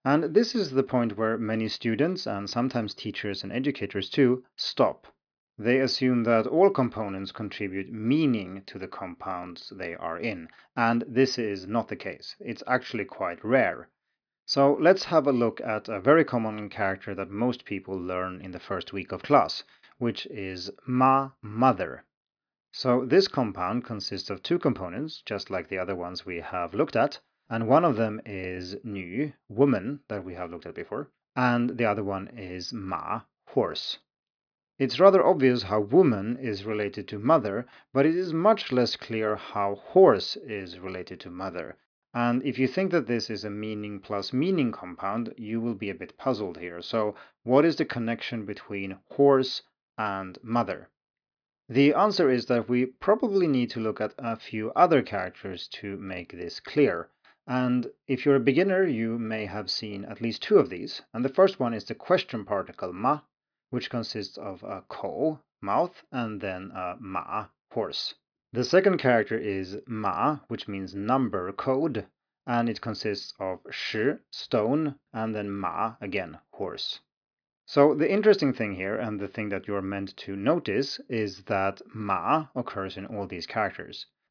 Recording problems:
high frequencies cut off; noticeable; nothing above 5.5 kHz

